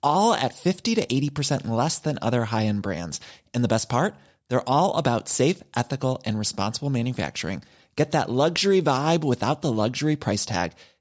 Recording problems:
high frequencies cut off; noticeable; nothing above 8 kHz

